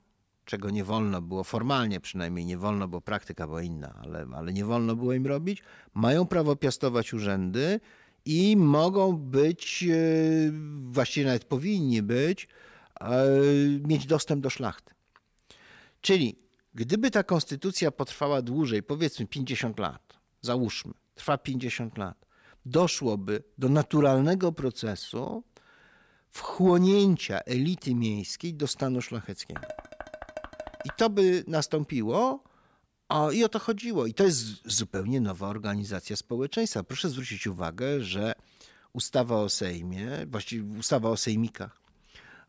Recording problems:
high frequencies cut off; noticeable; nothing above 8 kHz
clattering dishes; faint; from 30 to 31 s; peak 15 dB below the speech

